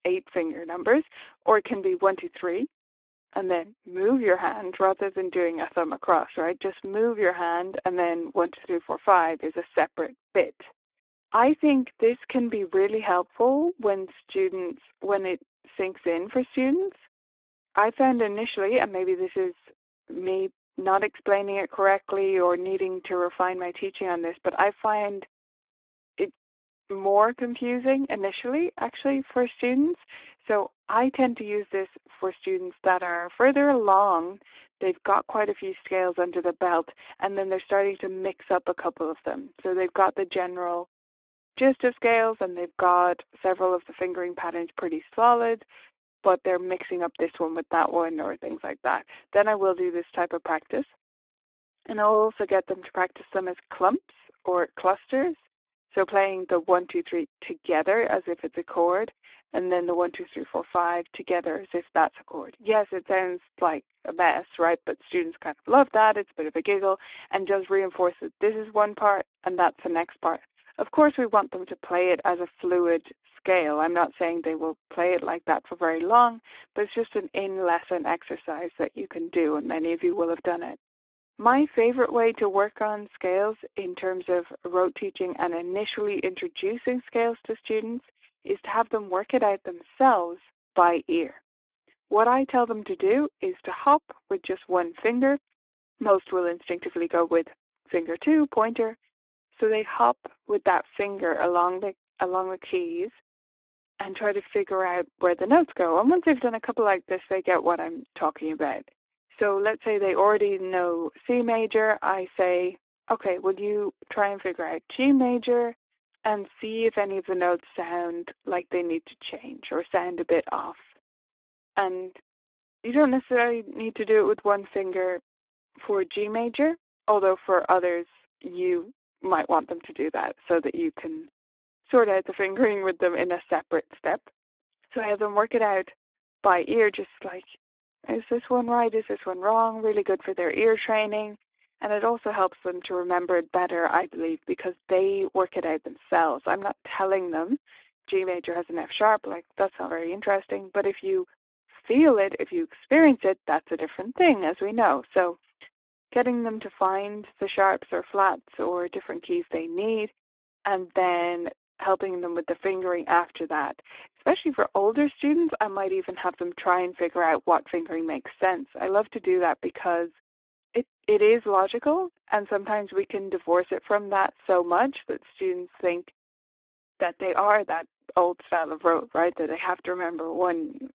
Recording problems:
phone-call audio; nothing above 3.5 kHz

